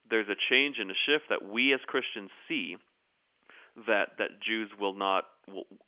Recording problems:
phone-call audio; nothing above 3.5 kHz

